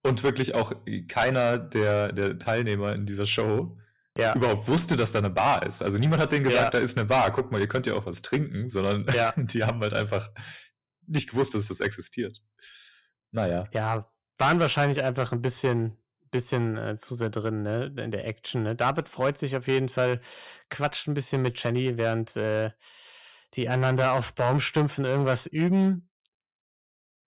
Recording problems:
distortion; heavy; 5% of the sound clipped
high frequencies cut off; severe; nothing above 4 kHz

